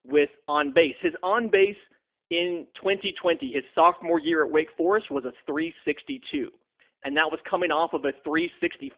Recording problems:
phone-call audio; nothing above 3.5 kHz

